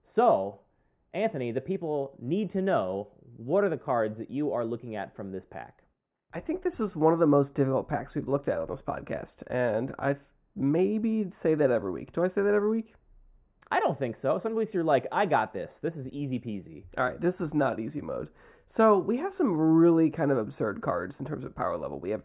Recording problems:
high frequencies cut off; severe; nothing above 4 kHz
muffled; very slightly; fading above 3 kHz

